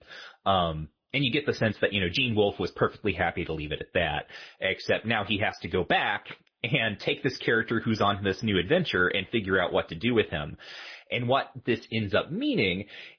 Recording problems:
garbled, watery; slightly; nothing above 5 kHz
high frequencies cut off; slight

